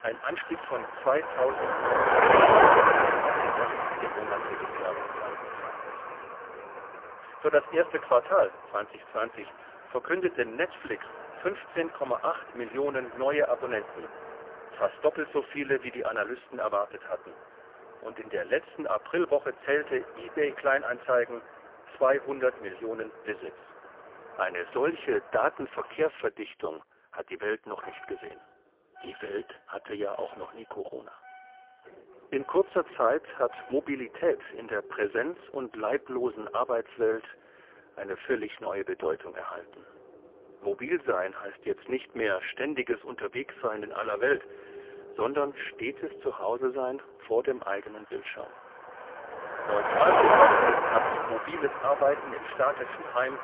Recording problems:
phone-call audio; poor line; nothing above 3 kHz
traffic noise; very loud; throughout; 5 dB above the speech

